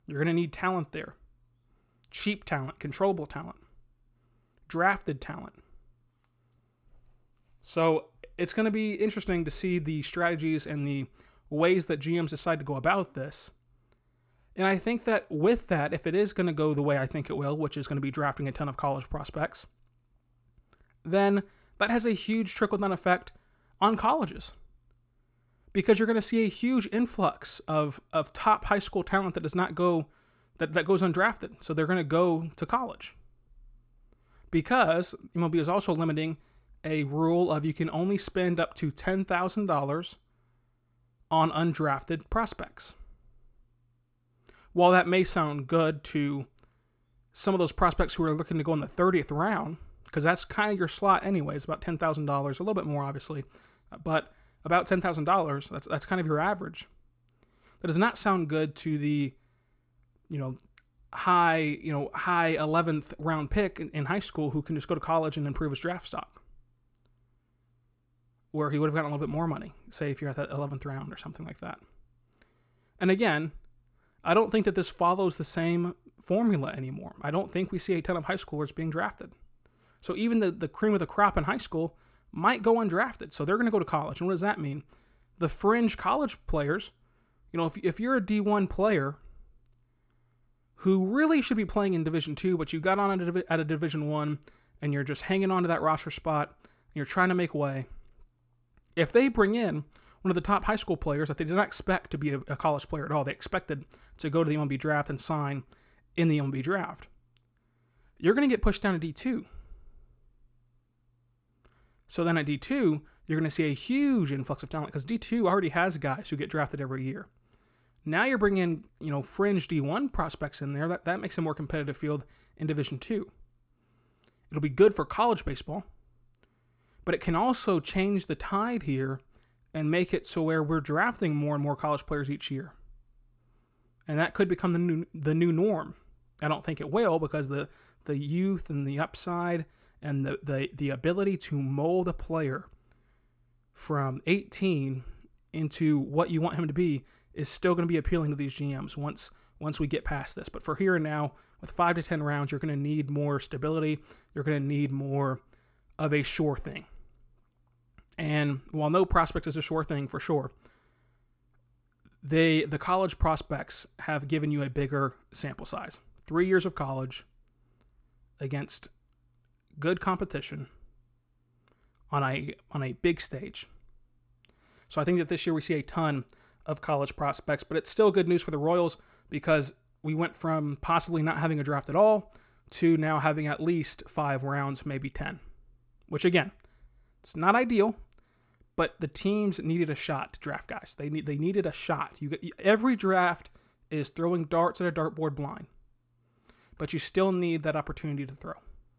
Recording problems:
high frequencies cut off; severe; nothing above 4 kHz

